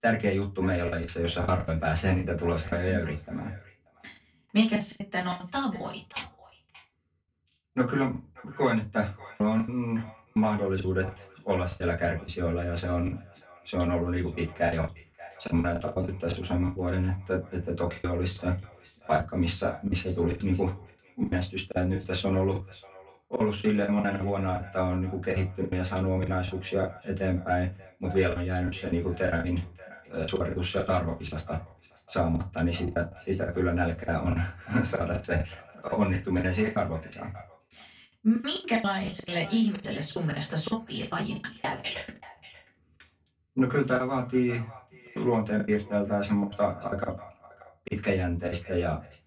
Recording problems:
off-mic speech; far
high frequencies cut off; severe; nothing above 4 kHz
echo of what is said; faint; throughout; 580 ms later, 20 dB below the speech
room echo; very slight; dies away in 0.2 s
choppy; very; 14% of the speech affected

